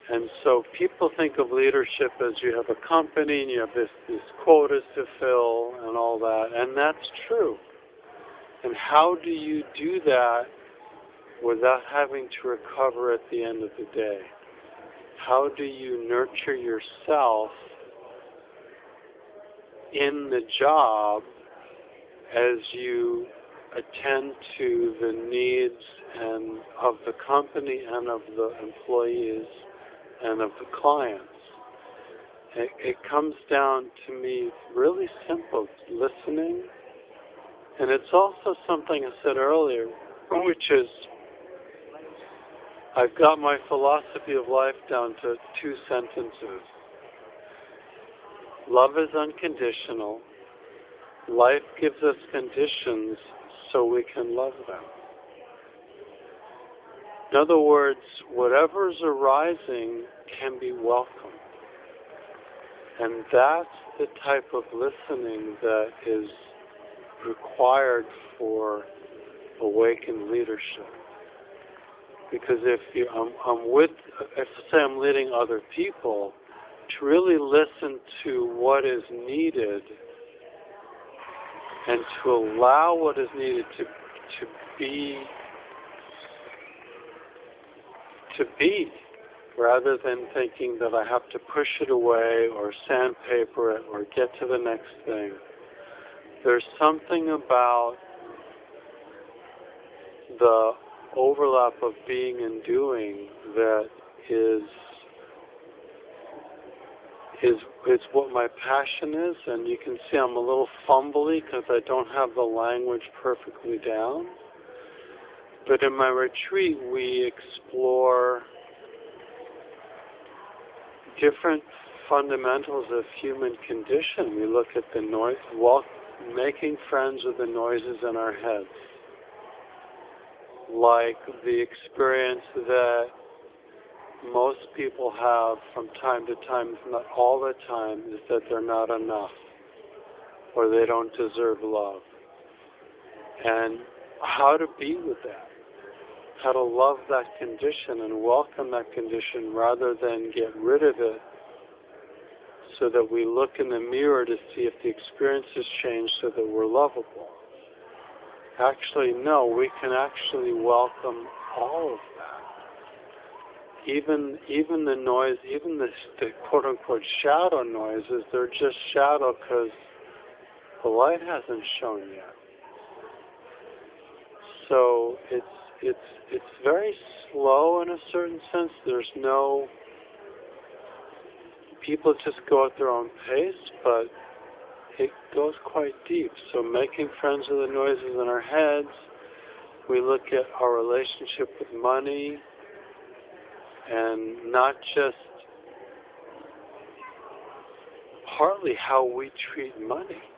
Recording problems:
wrong speed, natural pitch; too slow; 0.7 times normal speed
phone-call audio; nothing above 3.5 kHz
murmuring crowd; faint; throughout; 20 dB below the speech

